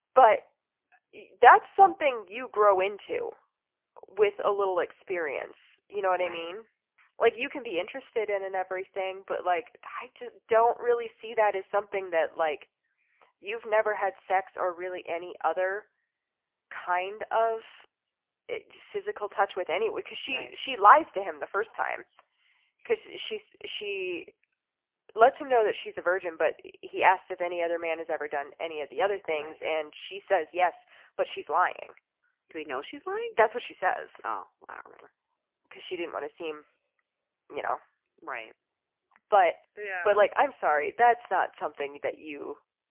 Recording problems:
phone-call audio; poor line; nothing above 3 kHz

